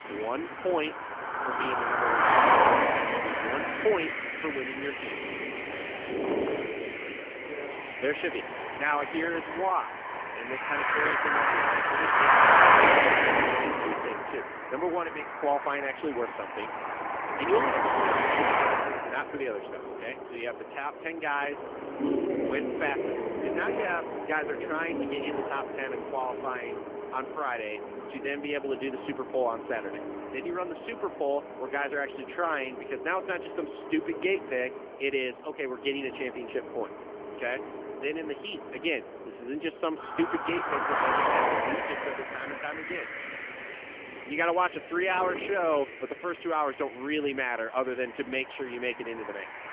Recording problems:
phone-call audio; nothing above 3 kHz
traffic noise; very loud; throughout; 4 dB above the speech

